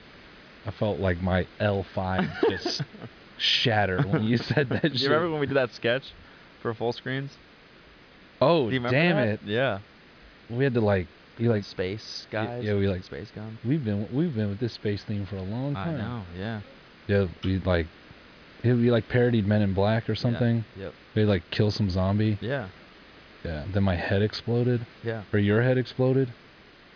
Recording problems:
high frequencies cut off; noticeable; nothing above 5.5 kHz
hiss; faint; throughout; 25 dB below the speech

